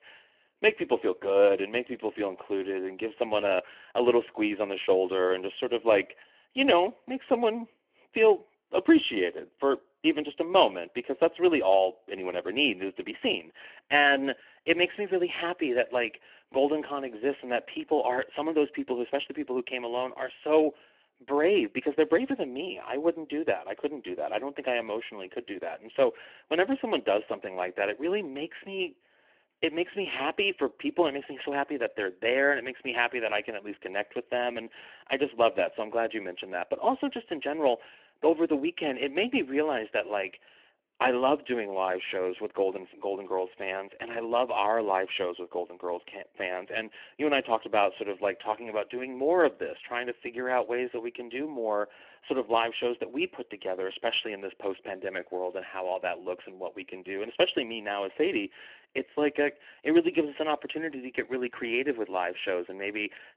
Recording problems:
phone-call audio

